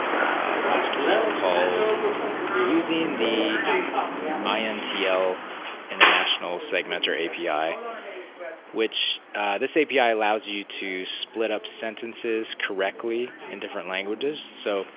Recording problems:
phone-call audio; nothing above 3.5 kHz
traffic noise; very loud; throughout; 2 dB above the speech

